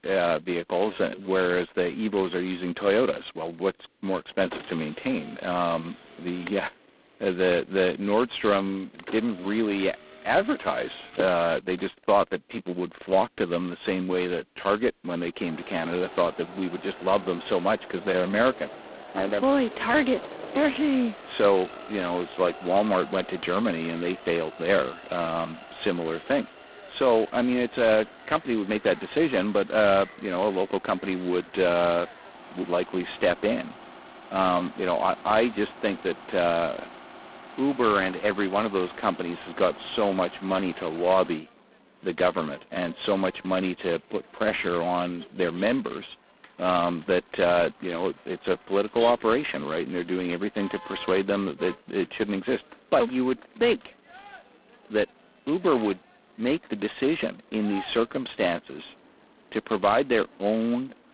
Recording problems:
phone-call audio; poor line; nothing above 4 kHz
traffic noise; noticeable; throughout; 20 dB below the speech

